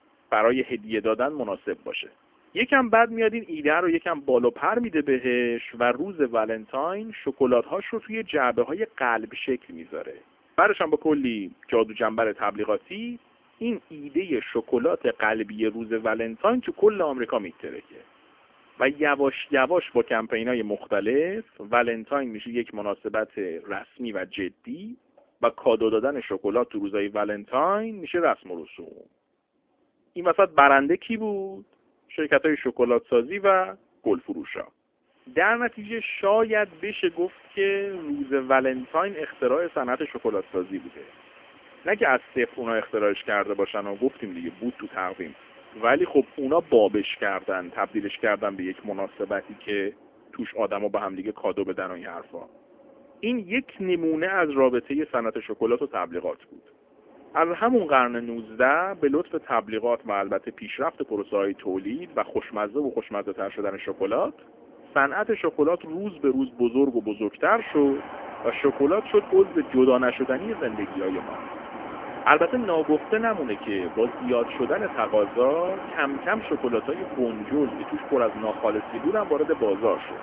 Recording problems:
phone-call audio; poor line; nothing above 3 kHz
wind in the background; noticeable; throughout; 15 dB below the speech

